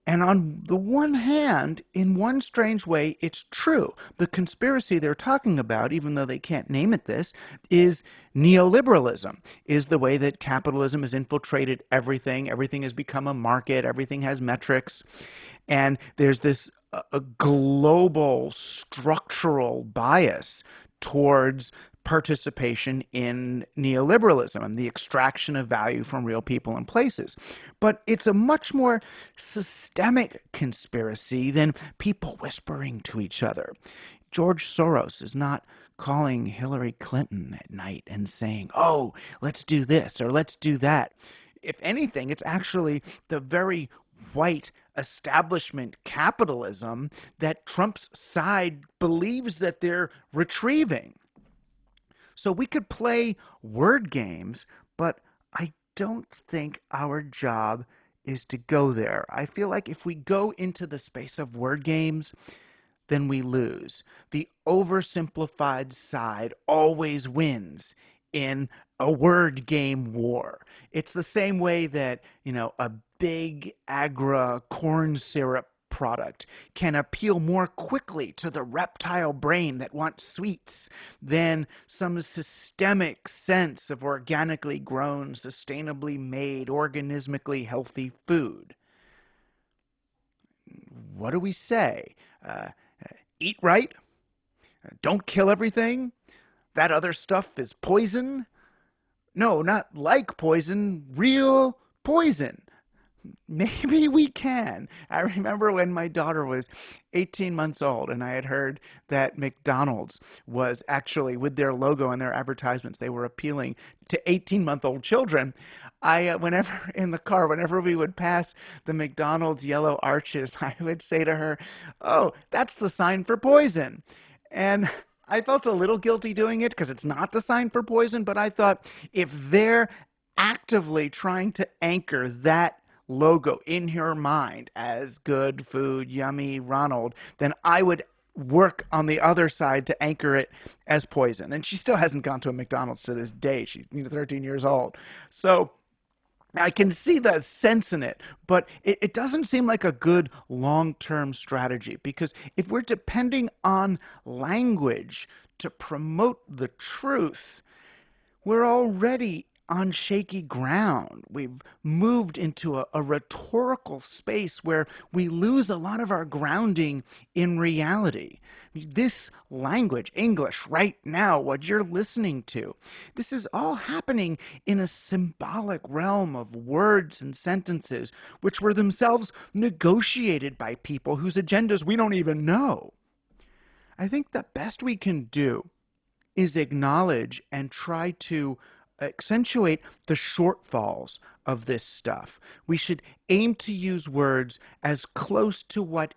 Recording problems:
garbled, watery; badly
high frequencies cut off; severe; nothing above 4 kHz

